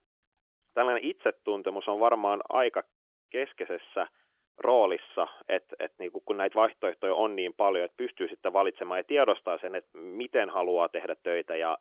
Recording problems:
phone-call audio; nothing above 3.5 kHz

